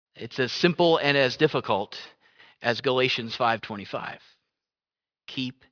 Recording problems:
high frequencies cut off; noticeable; nothing above 5.5 kHz

